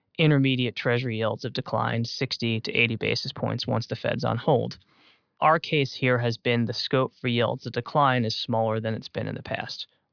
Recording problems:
high frequencies cut off; noticeable; nothing above 5.5 kHz

